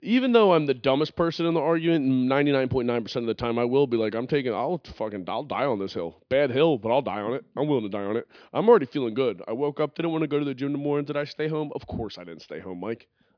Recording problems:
high frequencies cut off; noticeable; nothing above 5.5 kHz

